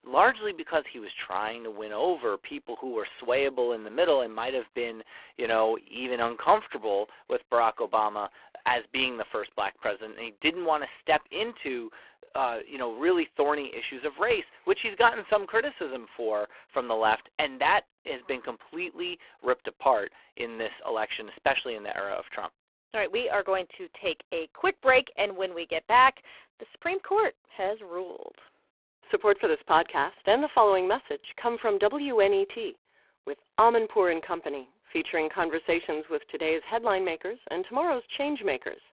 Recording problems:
phone-call audio; poor line

